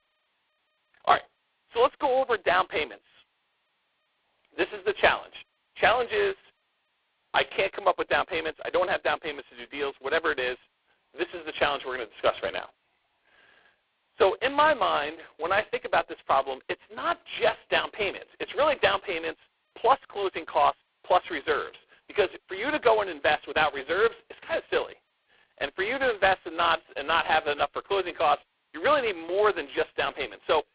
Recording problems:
phone-call audio; poor line; nothing above 4 kHz

